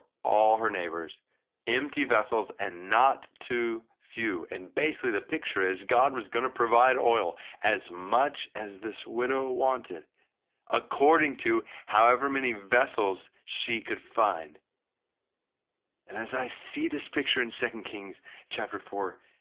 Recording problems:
phone-call audio; poor line; nothing above 3.5 kHz

